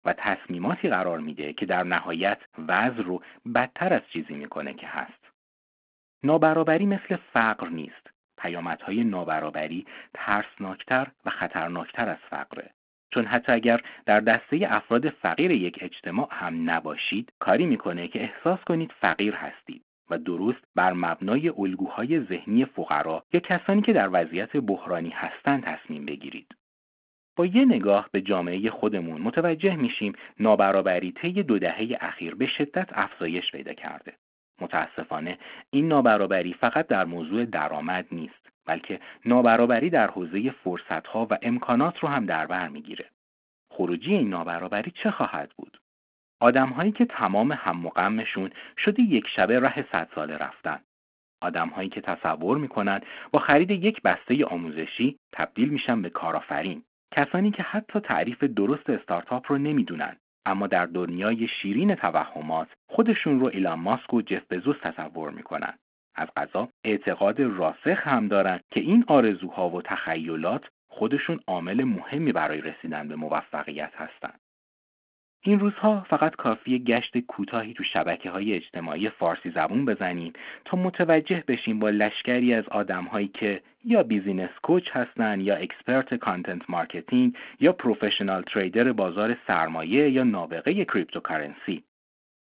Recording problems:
phone-call audio

